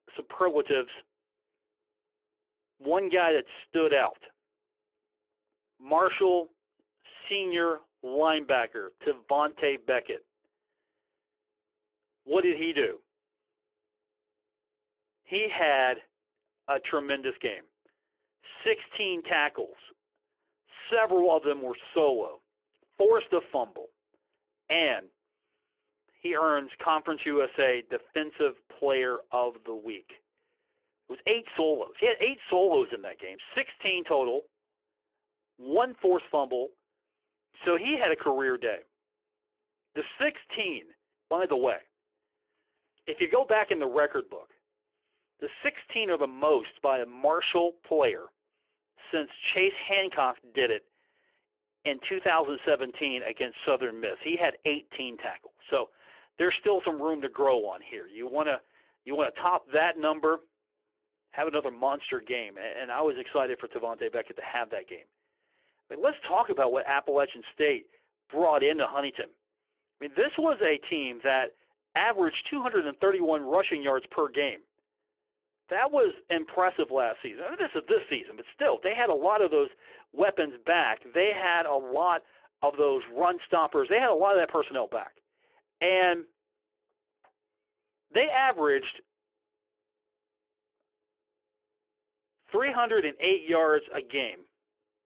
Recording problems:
phone-call audio

